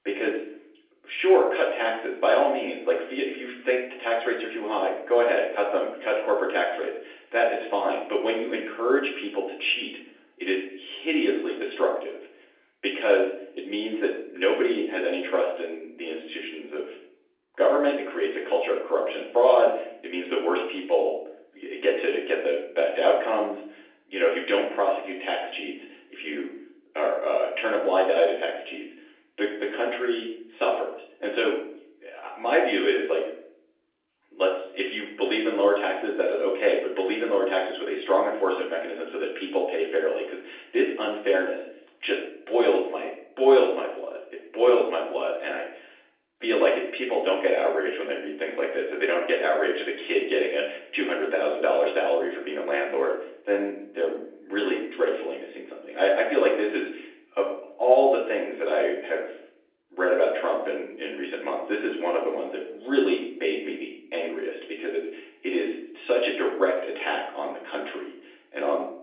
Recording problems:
off-mic speech; far
room echo; noticeable; dies away in 0.5 s
thin; somewhat; fading below 300 Hz
phone-call audio; nothing above 3.5 kHz

